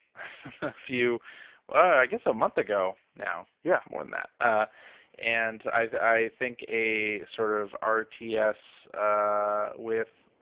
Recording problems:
phone-call audio; poor line
traffic noise; very faint; throughout; 45 dB below the speech

